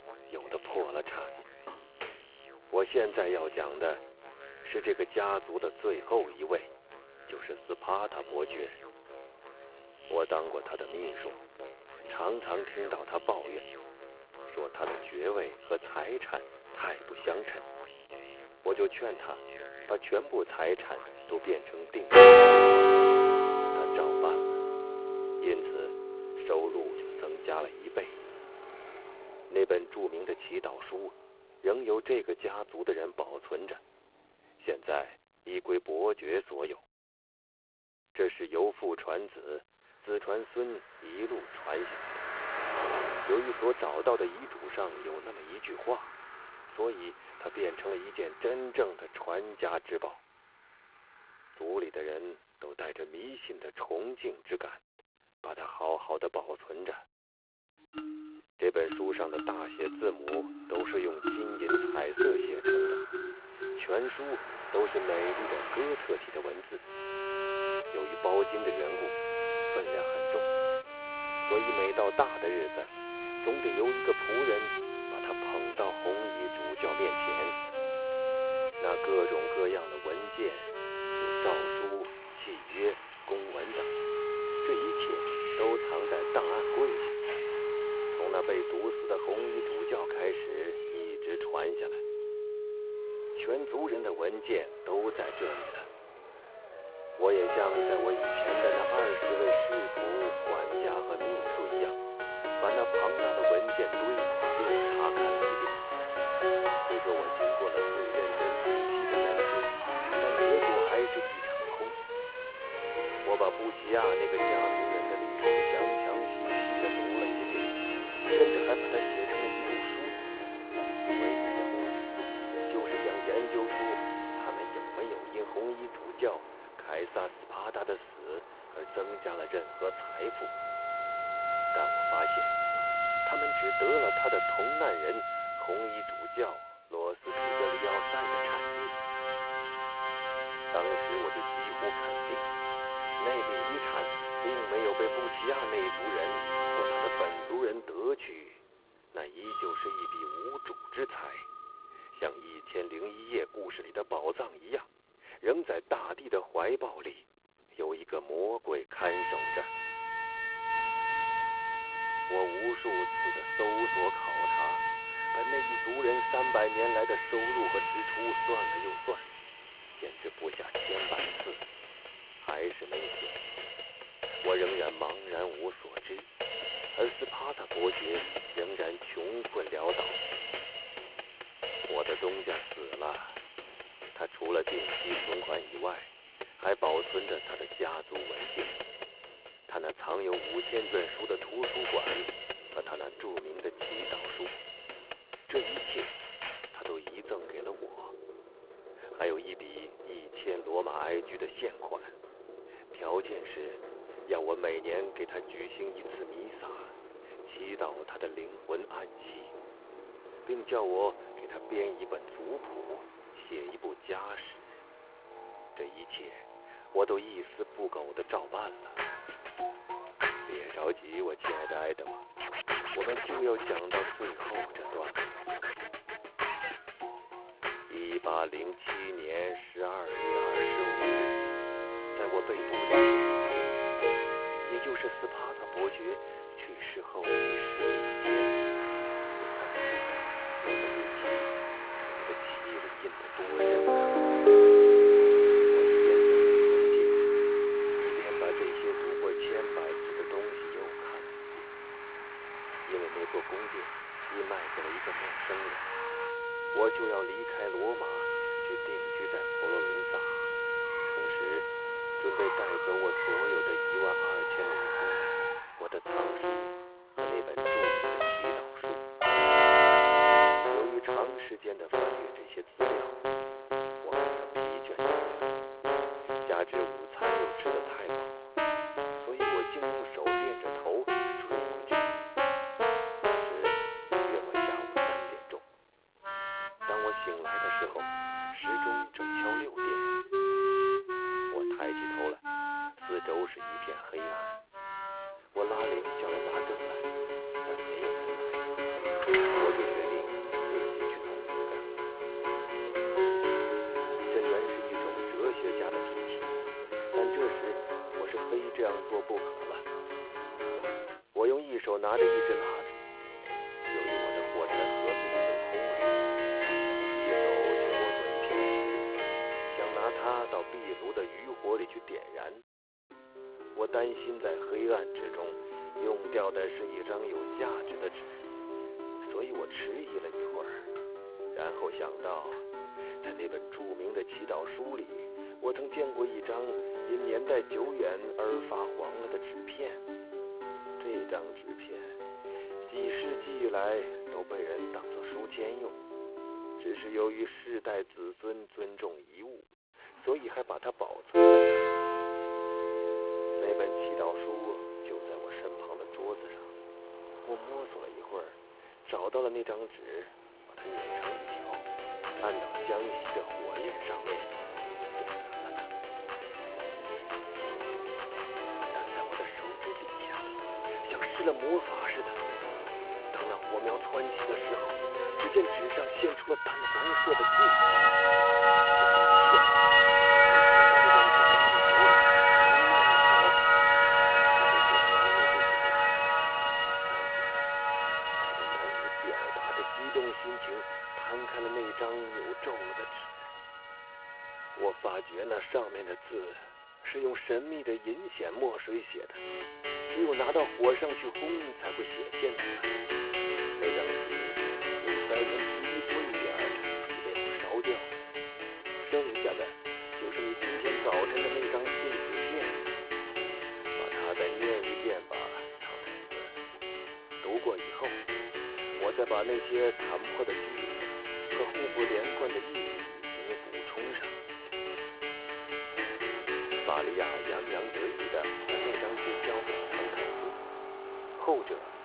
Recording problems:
phone-call audio; poor line
background music; very loud; throughout; 7 dB above the speech
traffic noise; loud; throughout; 6 dB below the speech

